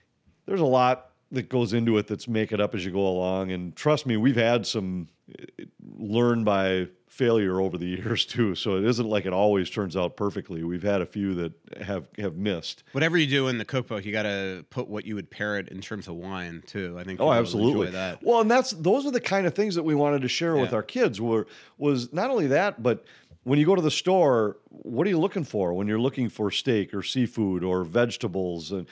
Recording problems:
high frequencies cut off; noticeable; nothing above 8 kHz

